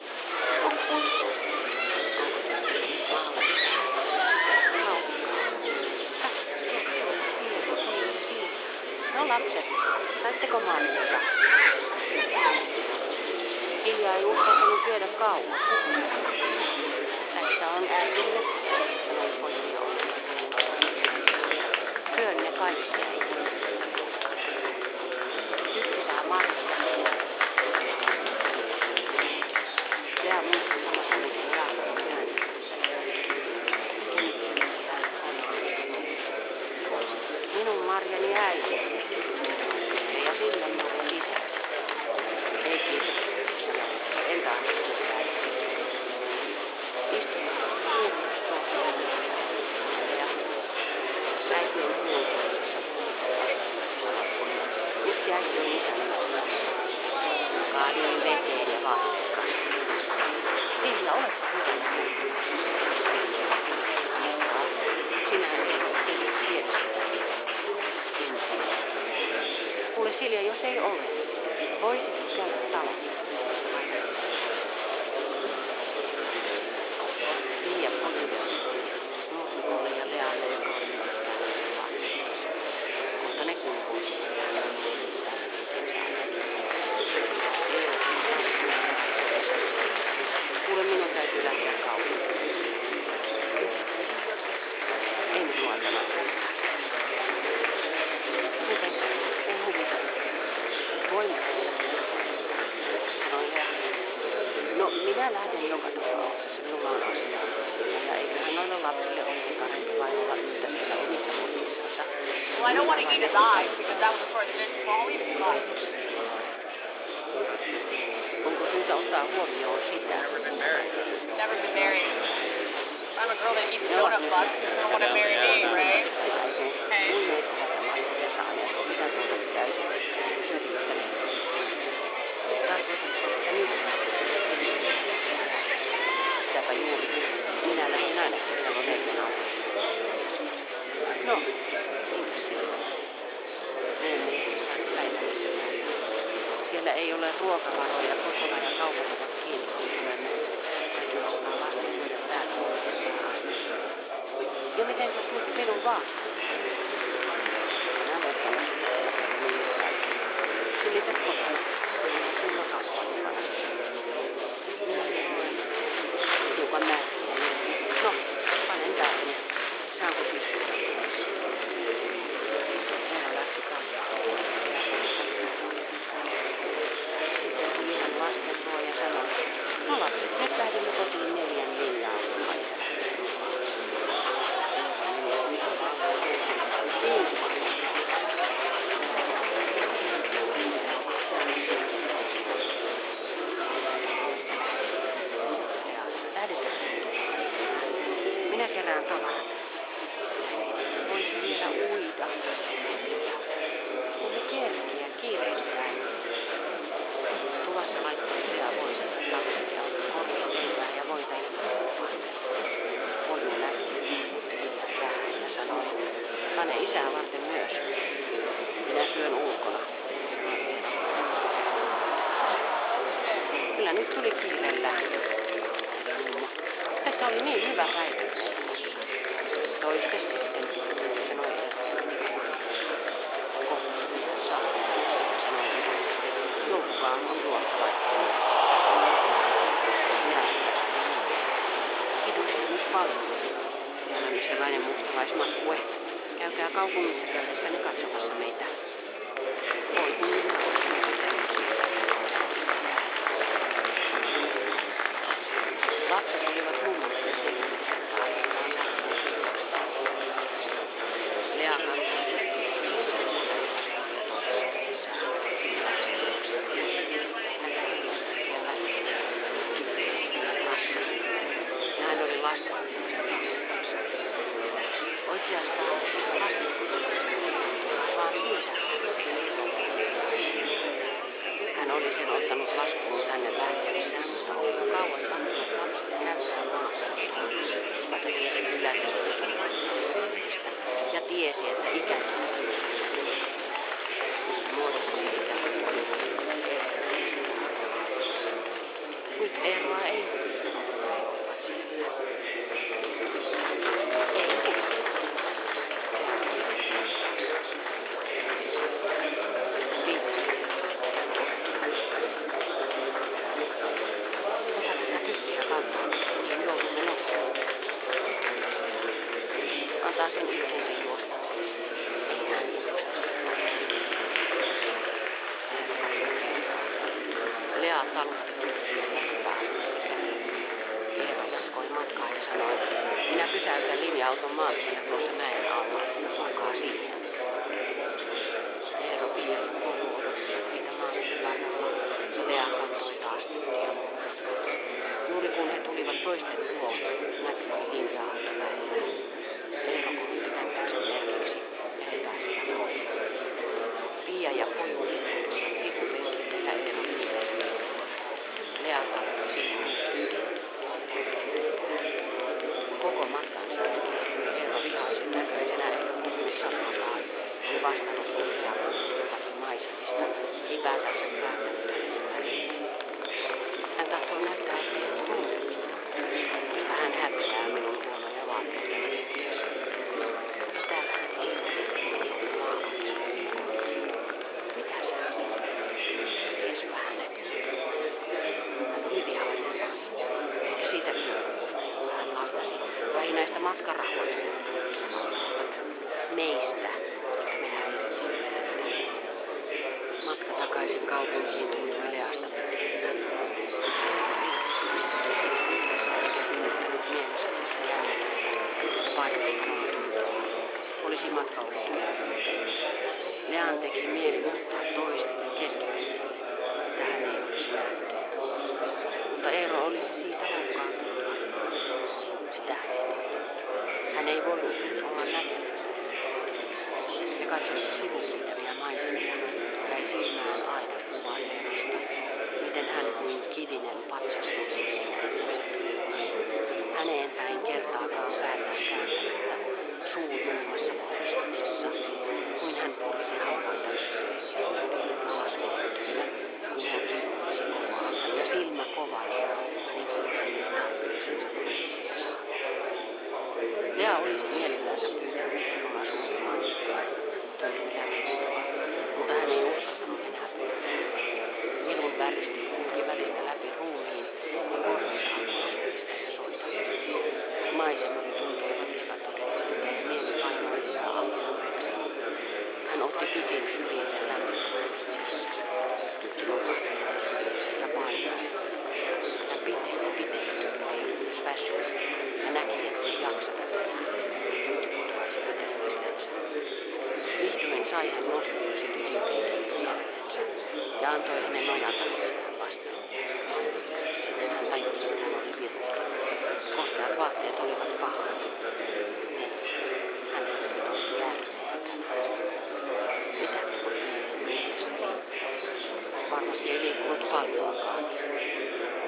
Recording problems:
thin; very; fading below 400 Hz
high frequencies cut off; severe; nothing above 4 kHz
murmuring crowd; very loud; throughout; 6 dB above the speech

